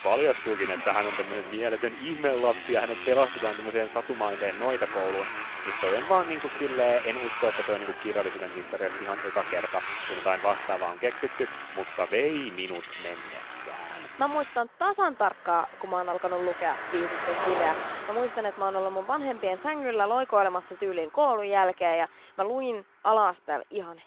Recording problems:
phone-call audio
traffic noise; loud; throughout; 7 dB below the speech

